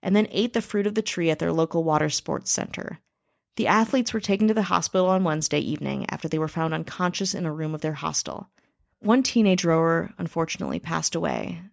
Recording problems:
high frequencies cut off; noticeable; nothing above 8 kHz

